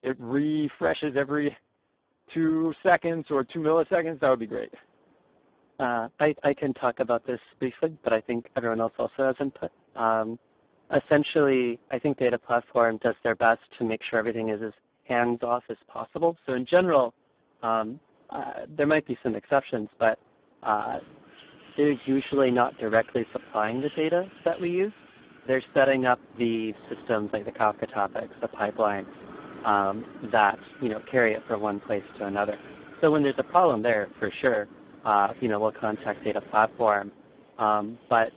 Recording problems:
phone-call audio; poor line
wind in the background; faint; throughout; 20 dB below the speech

